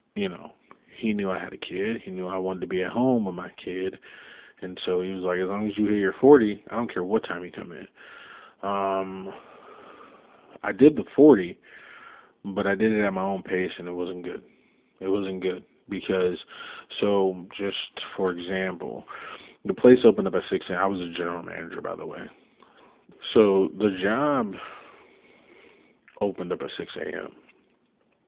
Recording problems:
phone-call audio; nothing above 3.5 kHz

